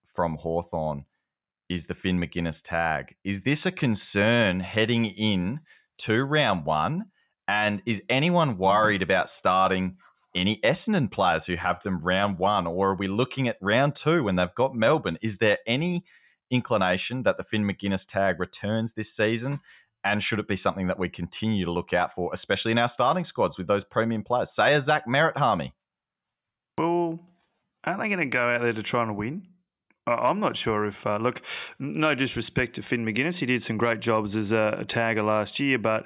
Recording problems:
high frequencies cut off; severe; nothing above 4 kHz

